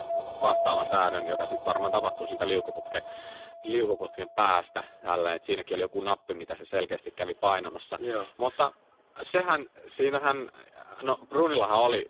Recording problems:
phone-call audio; poor line
household noises; noticeable; throughout; 20 dB below the speech

